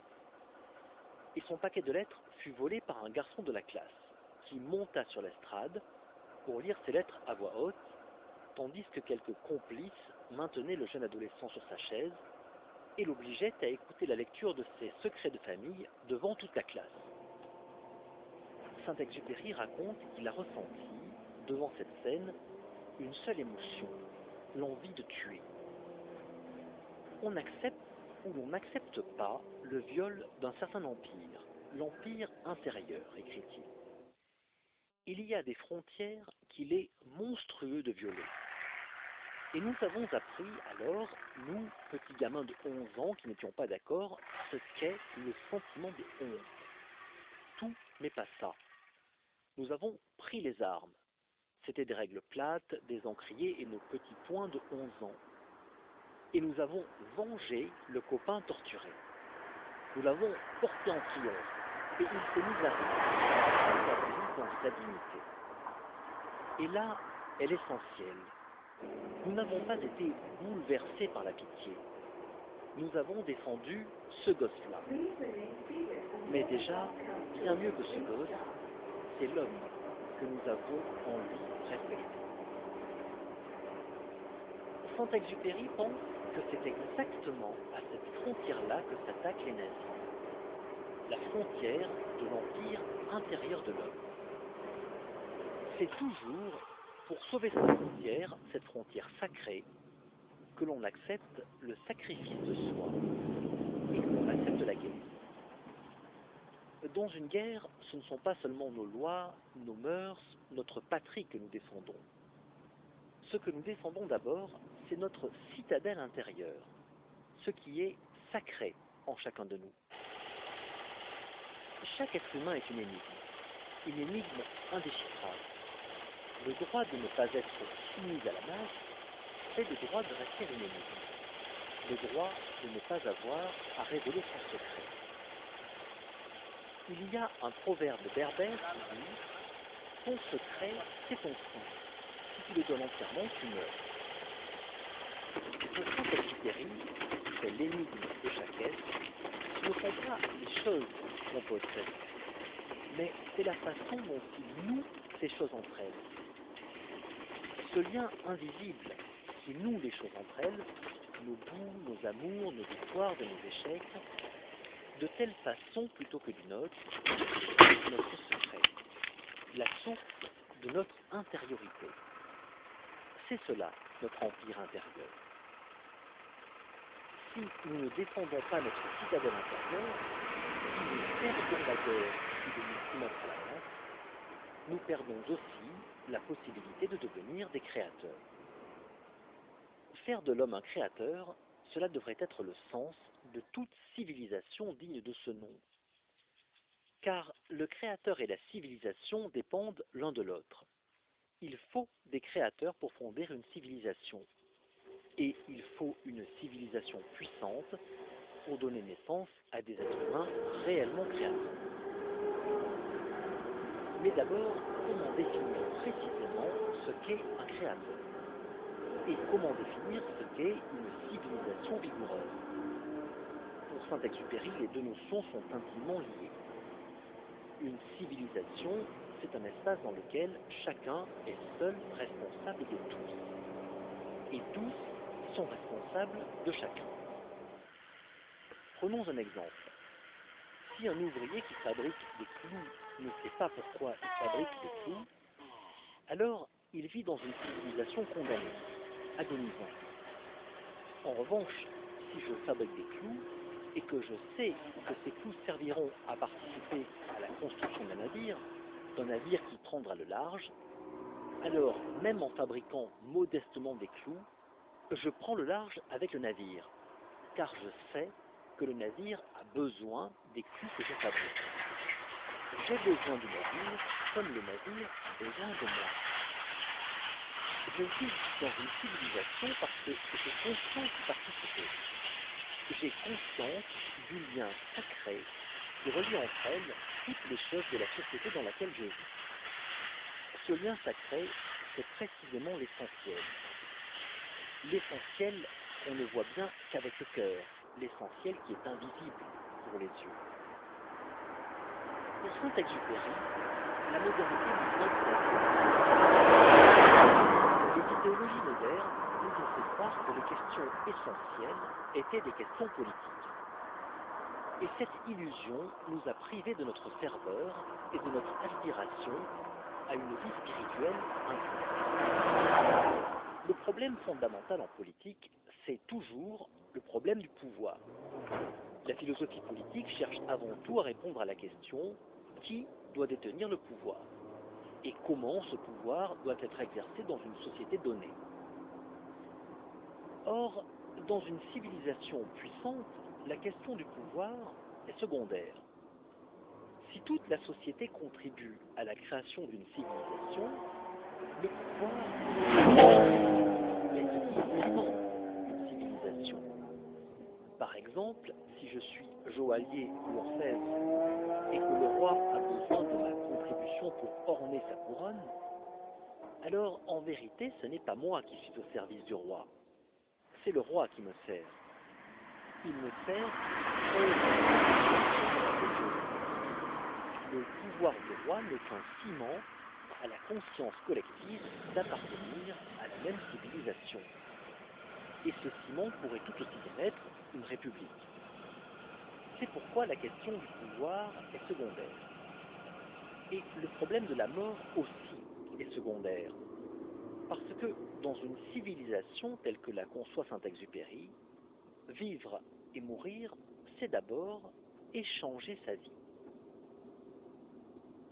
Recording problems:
phone-call audio
traffic noise; very loud; throughout; 6 dB above the speech

